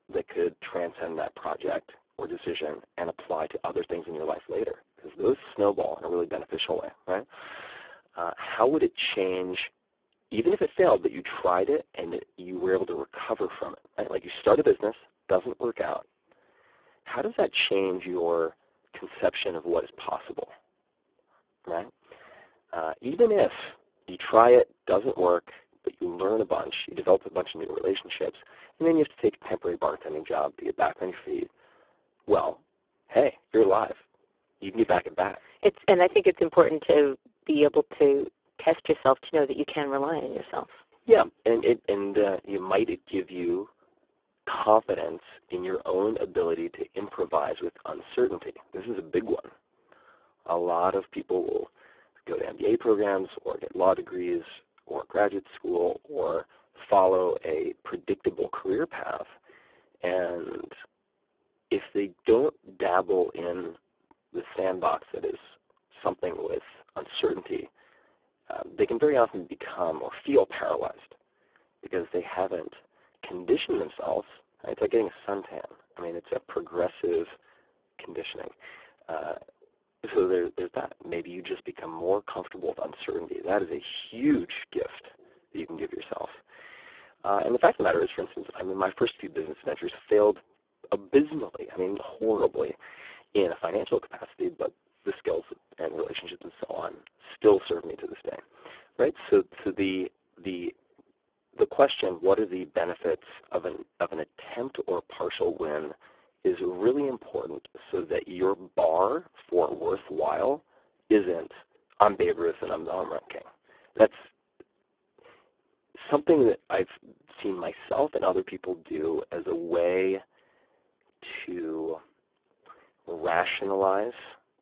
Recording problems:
phone-call audio; poor line

